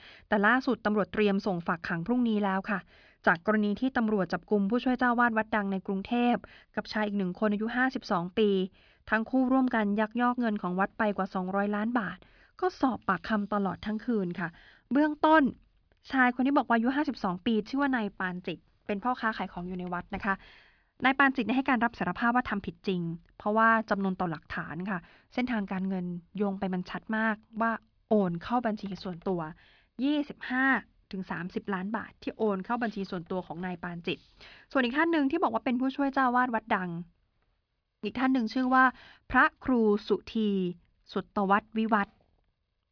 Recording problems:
high frequencies cut off; noticeable; nothing above 5.5 kHz

